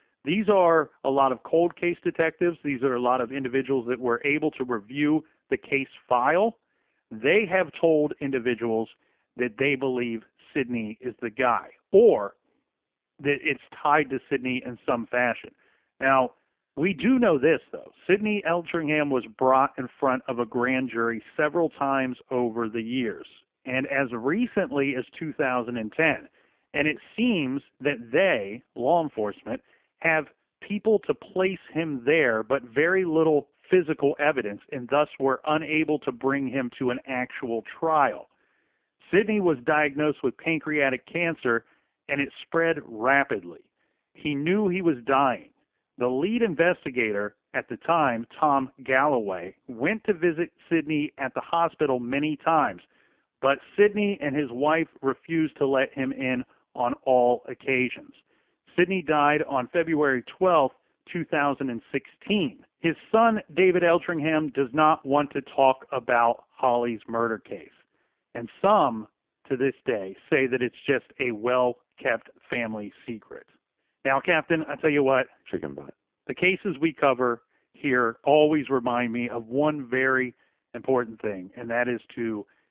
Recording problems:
phone-call audio; poor line; nothing above 3 kHz

